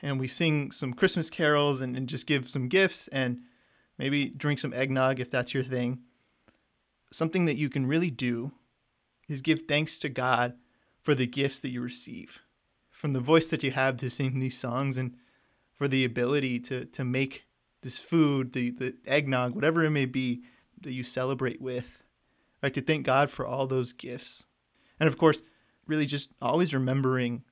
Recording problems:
high frequencies cut off; severe; nothing above 4 kHz

